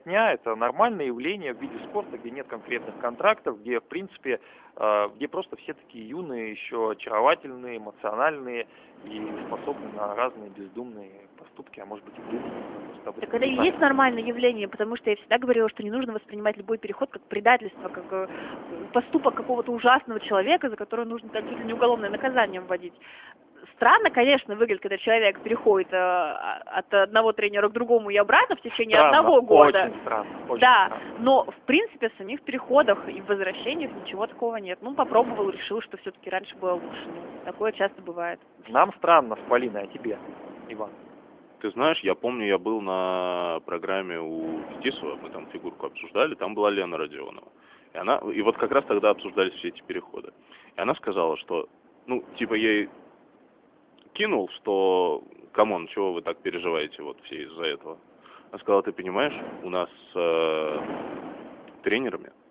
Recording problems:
phone-call audio; nothing above 3.5 kHz
wind noise on the microphone; occasional gusts; 20 dB below the speech

